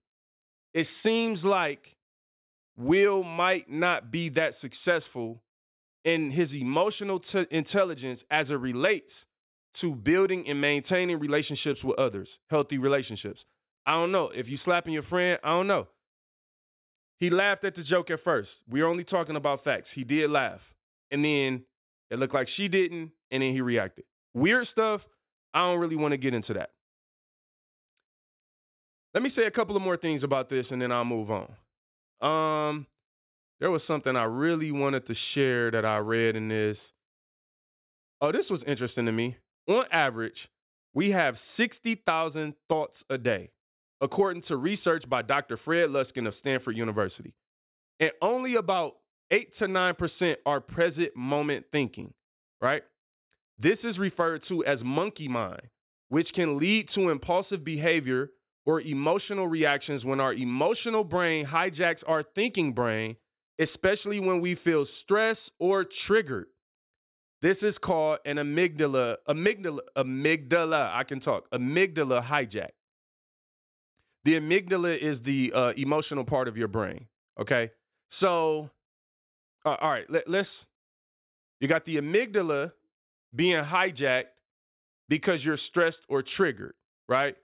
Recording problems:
high frequencies cut off; severe; nothing above 4 kHz

